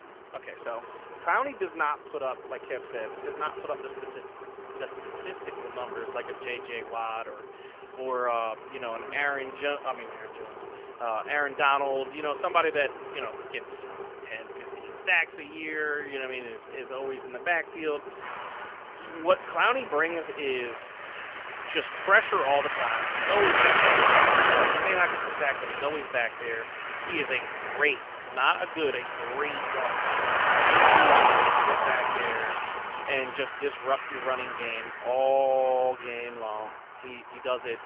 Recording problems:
phone-call audio; nothing above 3 kHz
traffic noise; very loud; throughout; 3 dB above the speech

